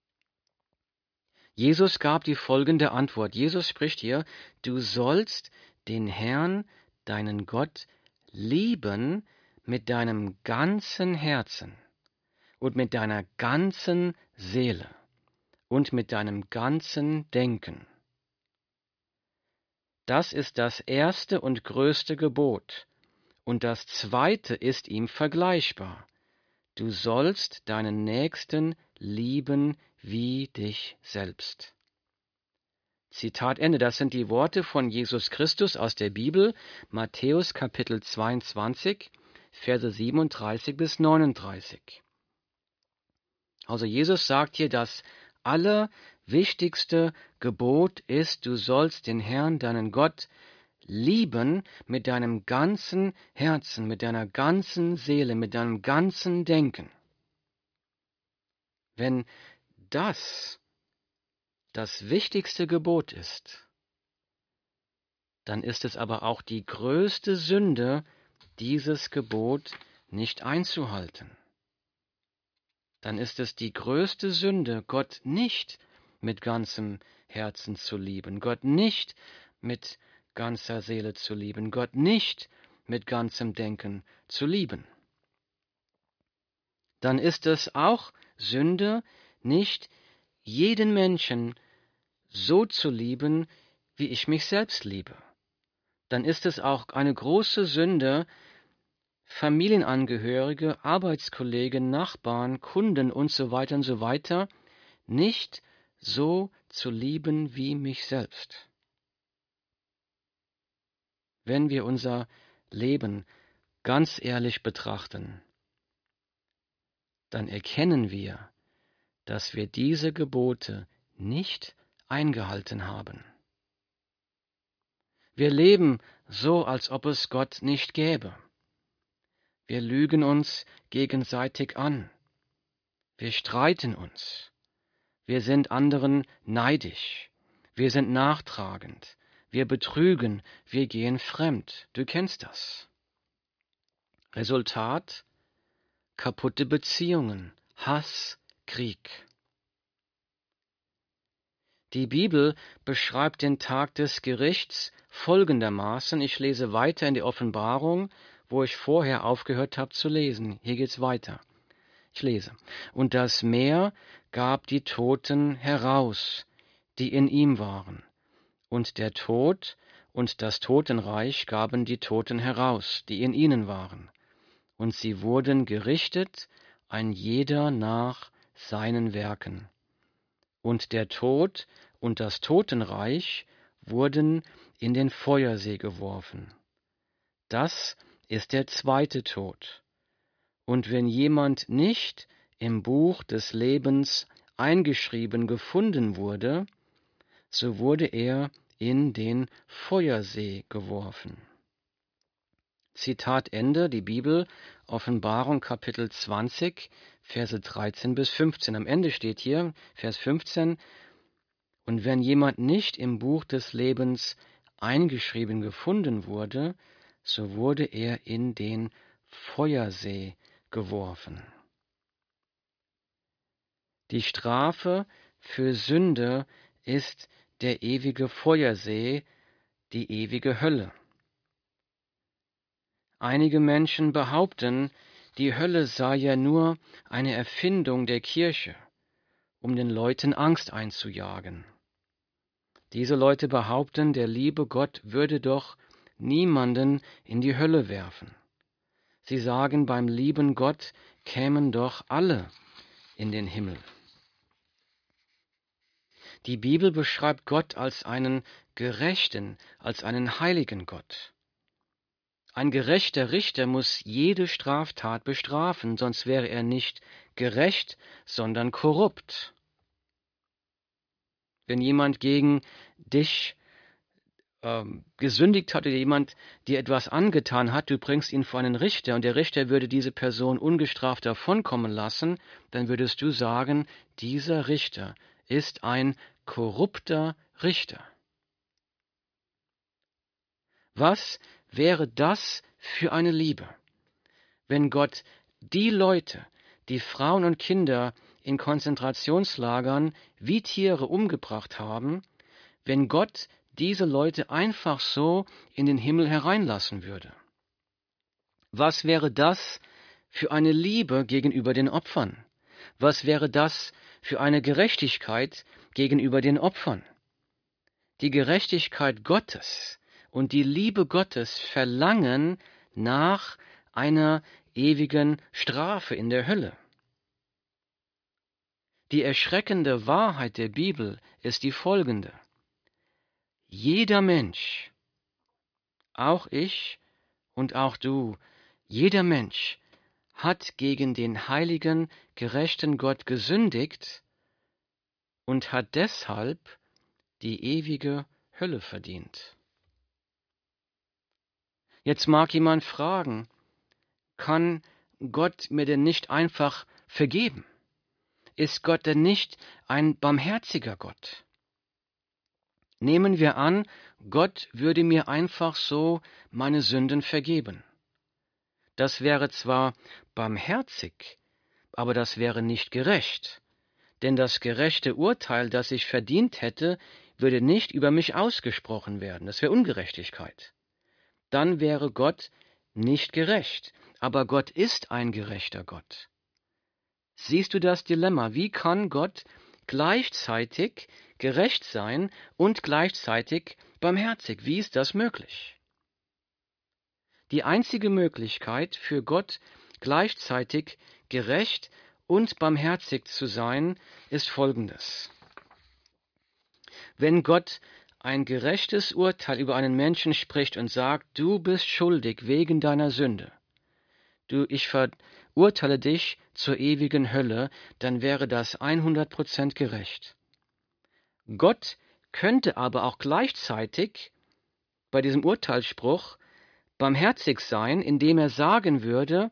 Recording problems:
high frequencies cut off; noticeable; nothing above 5.5 kHz

